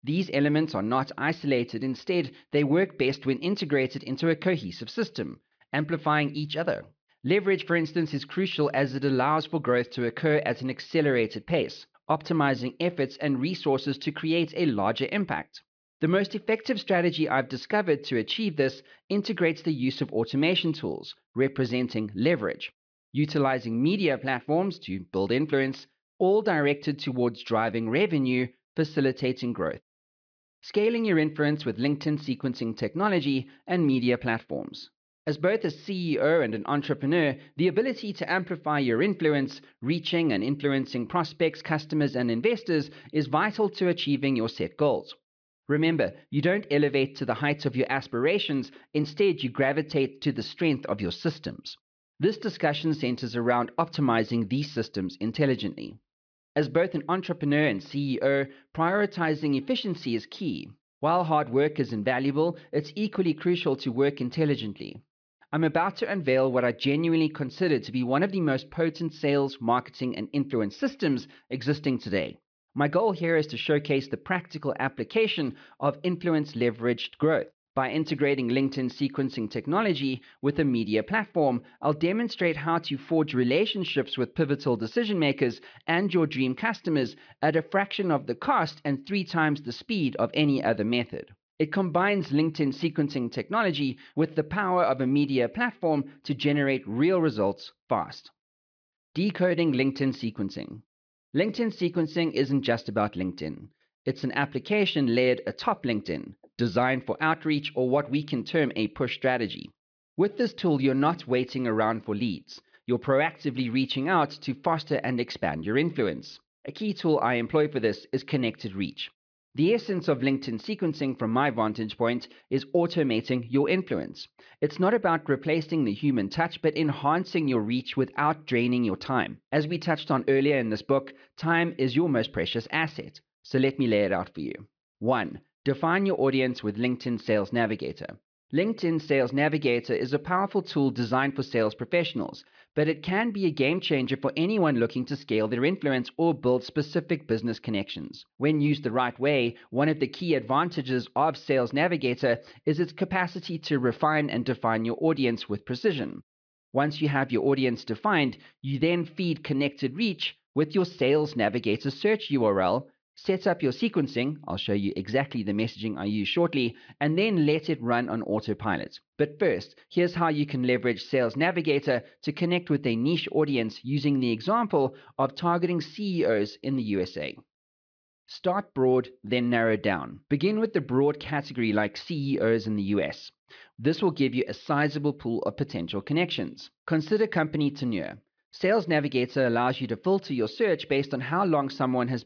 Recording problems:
high frequencies cut off; noticeable; nothing above 5.5 kHz

